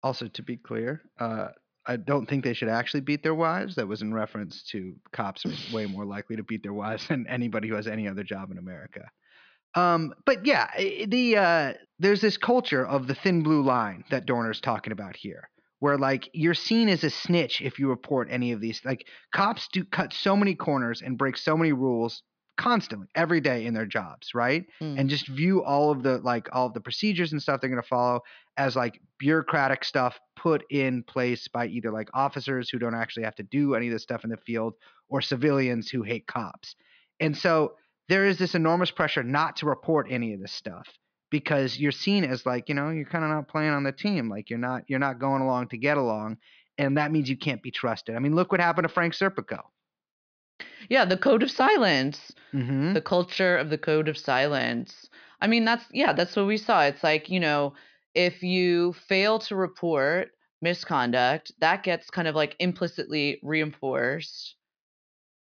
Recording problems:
high frequencies cut off; noticeable; nothing above 5.5 kHz

